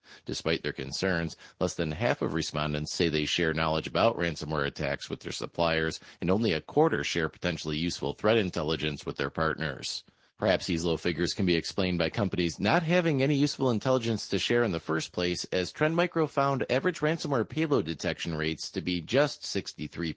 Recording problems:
high frequencies cut off; noticeable; nothing above 8 kHz
garbled, watery; slightly

